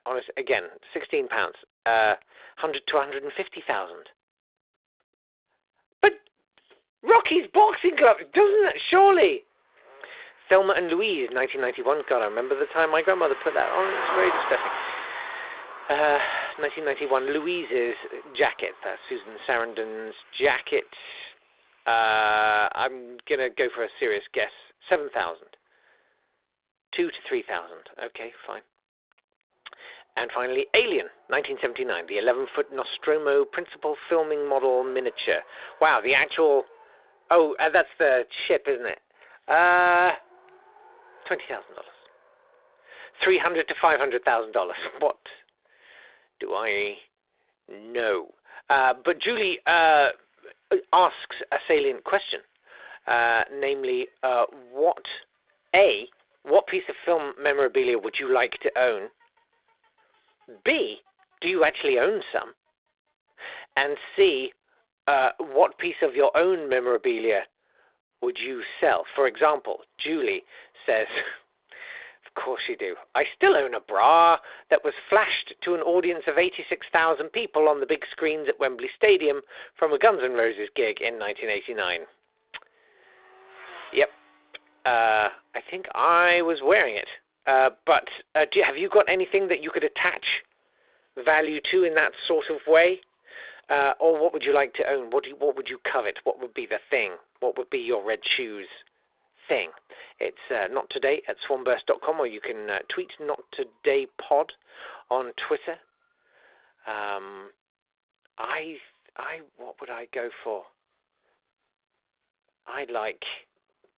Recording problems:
phone-call audio; nothing above 3.5 kHz
traffic noise; noticeable; throughout; 15 dB below the speech

